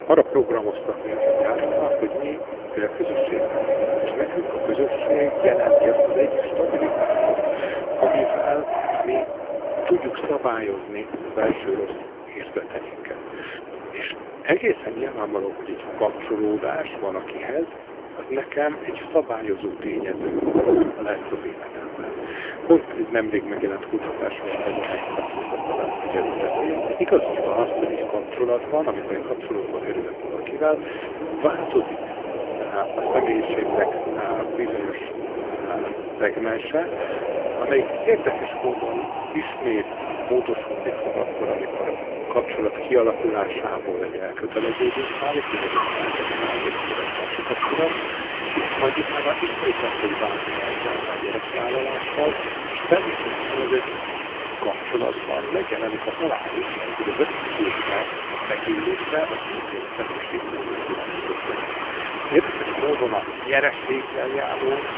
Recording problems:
phone-call audio; poor line; nothing above 3 kHz
wind in the background; loud; throughout; 1 dB below the speech

